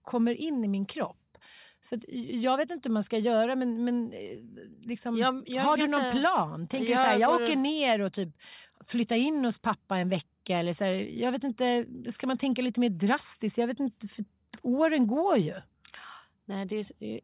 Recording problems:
high frequencies cut off; severe; nothing above 4 kHz

